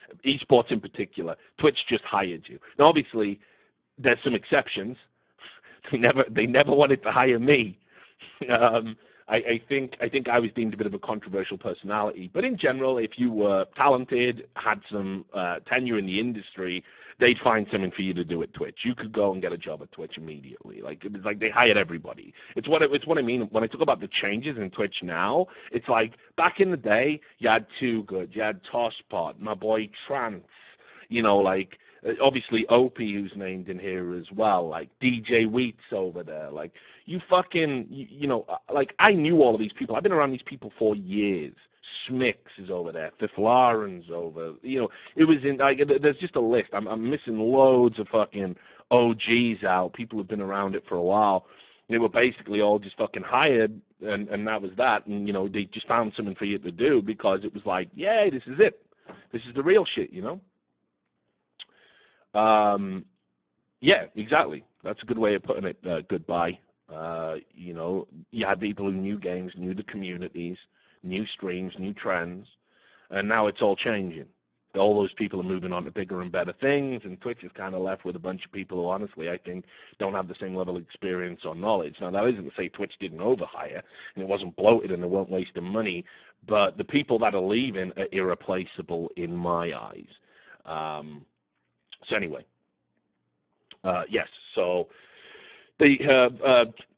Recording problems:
phone-call audio; poor line

